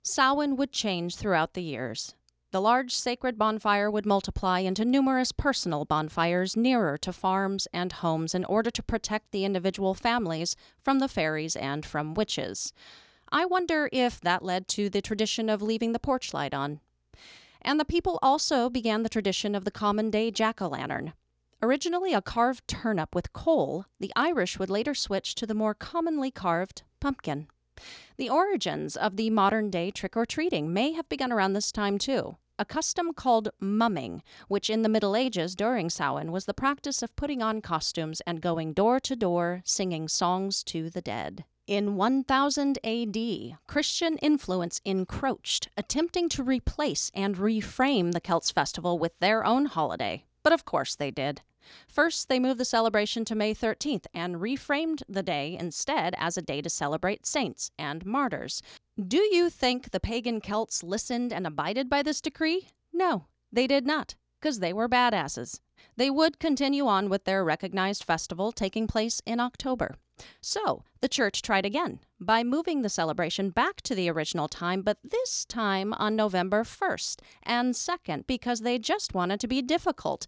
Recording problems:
high frequencies cut off; noticeable; nothing above 8 kHz

